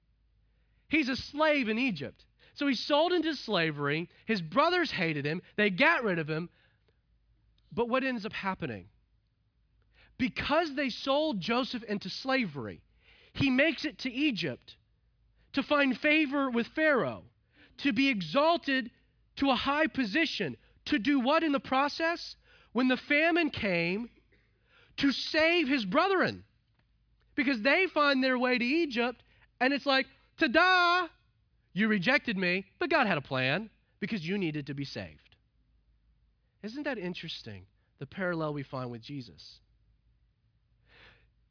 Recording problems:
high frequencies cut off; noticeable; nothing above 5.5 kHz

